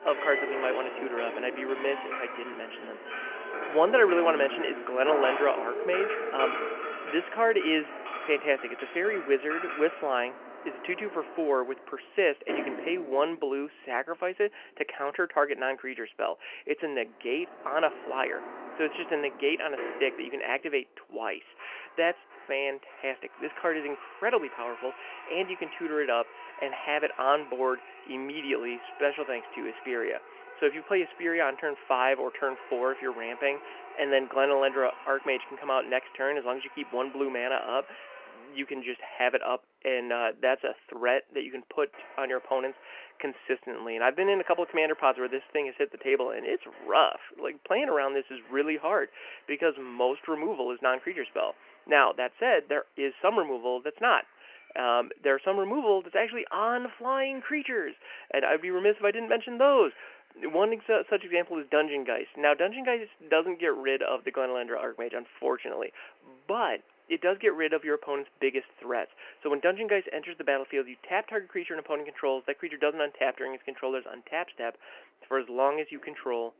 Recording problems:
phone-call audio; nothing above 3 kHz
household noises; noticeable; throughout; 10 dB below the speech

